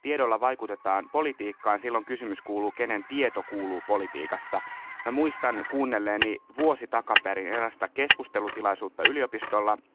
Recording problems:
phone-call audio
traffic noise; loud; throughout; 1 dB below the speech

